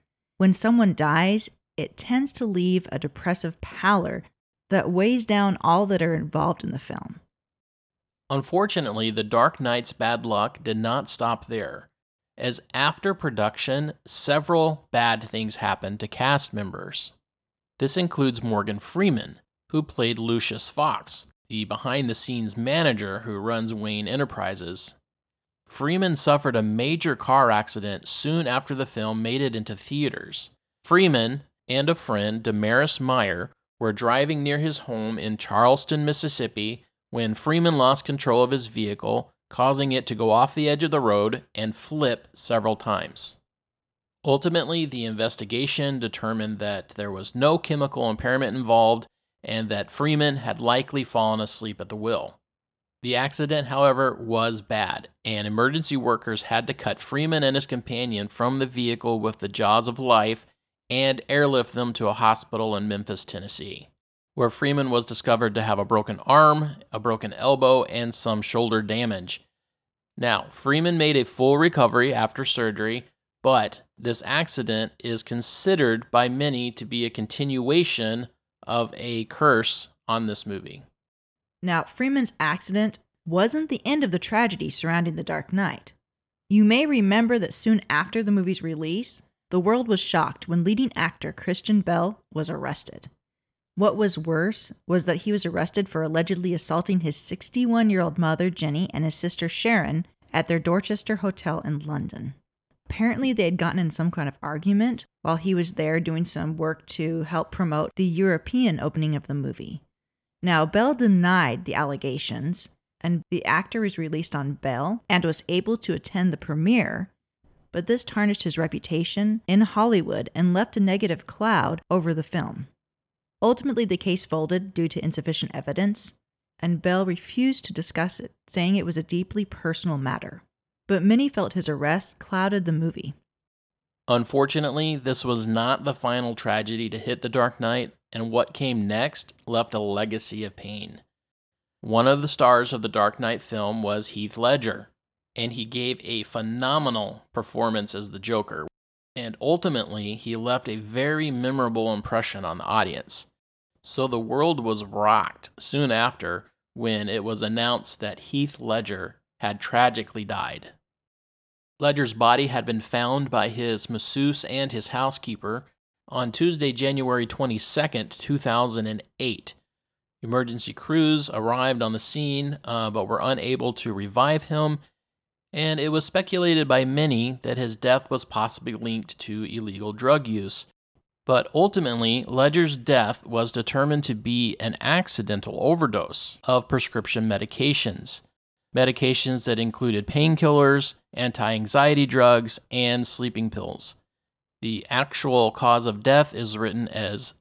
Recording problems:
high frequencies cut off; severe; nothing above 4 kHz

